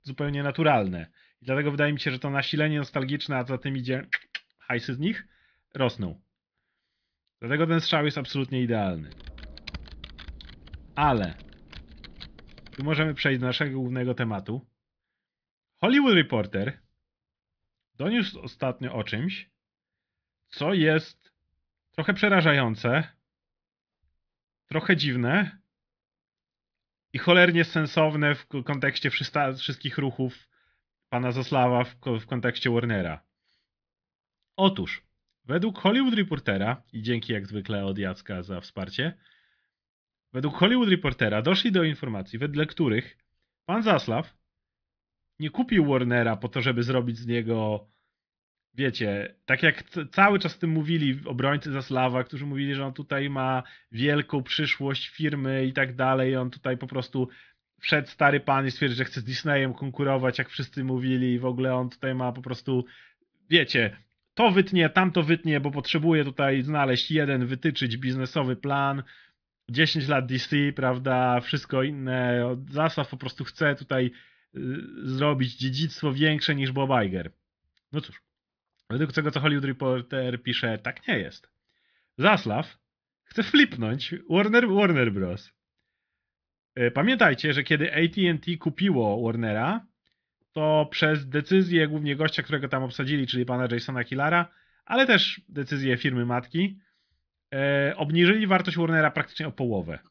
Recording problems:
high frequencies cut off; noticeable; nothing above 5.5 kHz
keyboard typing; faint; from 9 to 13 s; peak 15 dB below the speech

